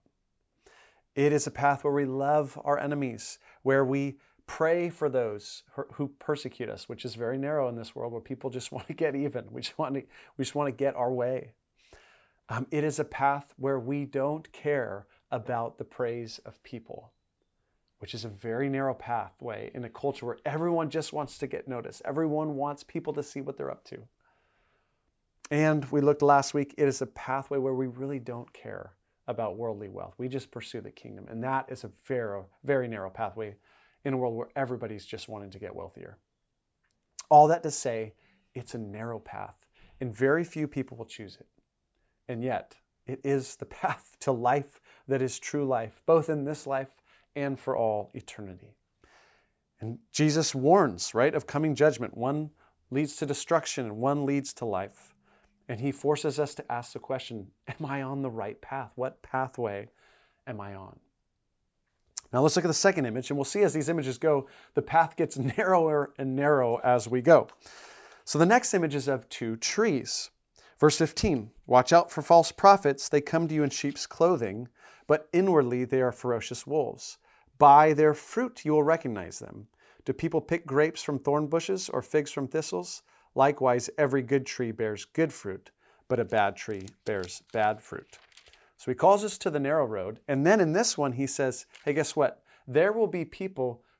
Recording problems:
high frequencies cut off; noticeable; nothing above 8 kHz

